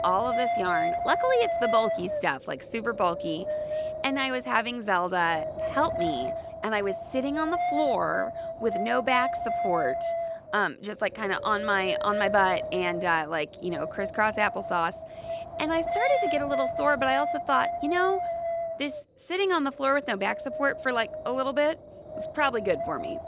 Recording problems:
high frequencies cut off; severe; nothing above 4 kHz
wind noise on the microphone; heavy; 4 dB below the speech

